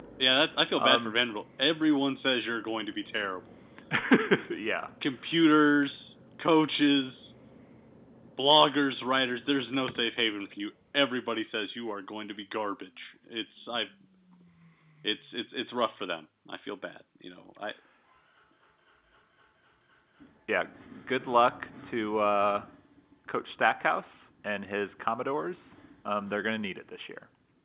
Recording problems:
phone-call audio; nothing above 3.5 kHz
traffic noise; faint; throughout; 25 dB below the speech

